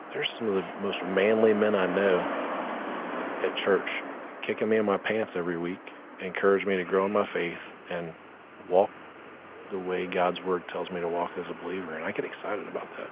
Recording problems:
phone-call audio; nothing above 3.5 kHz
traffic noise; loud; throughout; 10 dB below the speech

